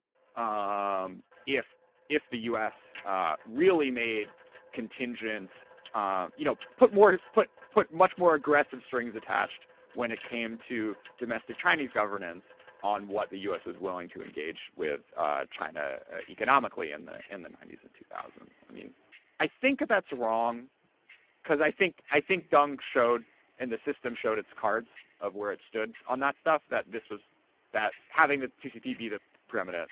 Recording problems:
phone-call audio; poor line
household noises; faint; throughout; 25 dB below the speech

